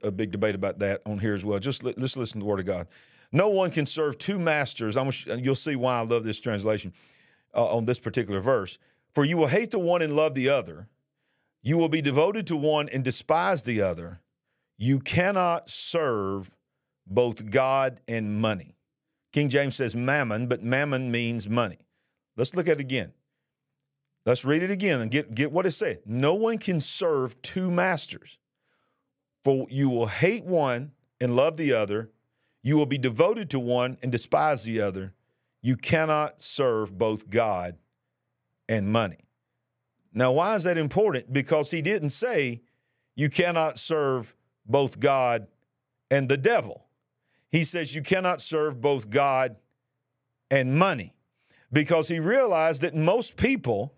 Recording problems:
high frequencies cut off; severe; nothing above 4 kHz

